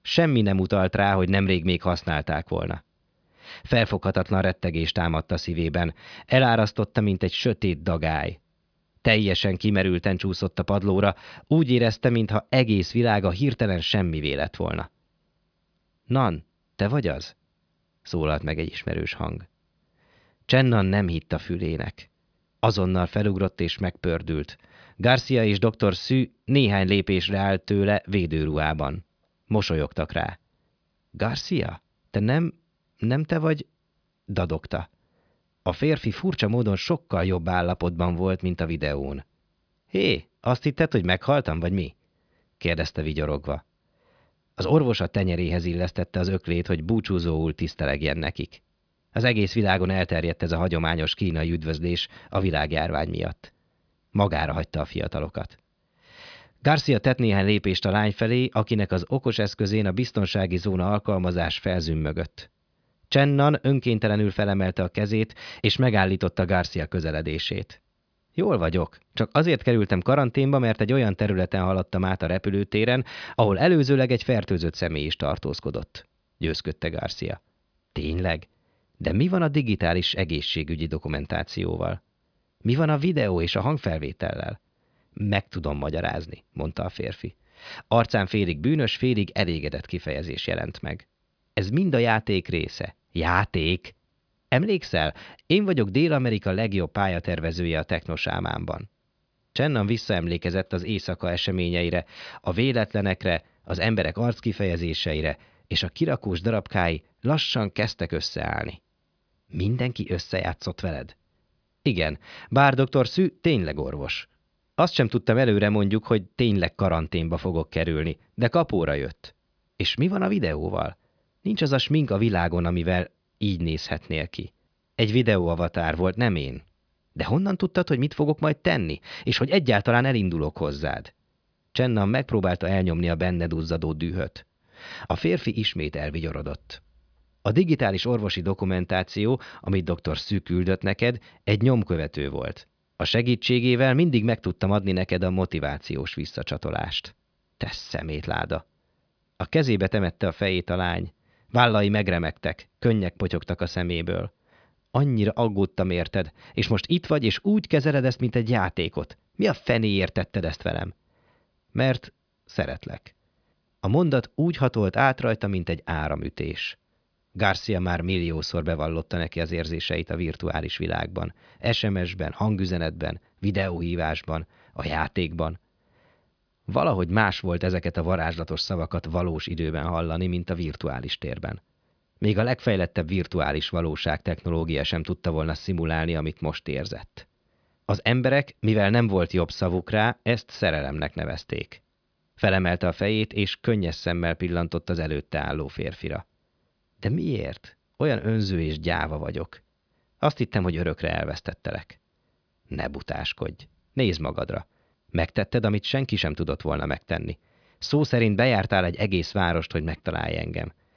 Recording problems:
high frequencies cut off; noticeable; nothing above 5.5 kHz

